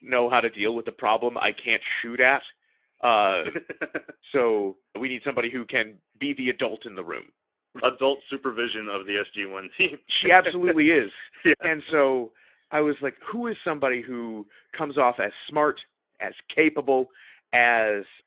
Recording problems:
phone-call audio; nothing above 3.5 kHz

